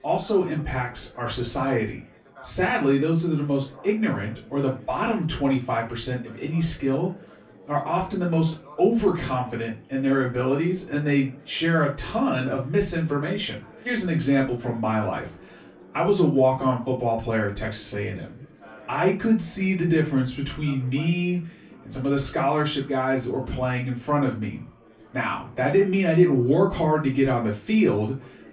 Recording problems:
off-mic speech; far
high frequencies cut off; severe; nothing above 4 kHz
room echo; slight; dies away in 0.3 s
chatter from many people; faint; throughout; 25 dB below the speech

